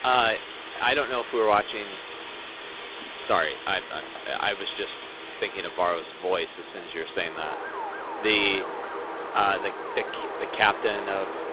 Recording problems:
phone-call audio; poor line
wind in the background; loud; throughout; 10 dB below the speech
siren; noticeable; from 7.5 to 10 s; peak 9 dB below the speech

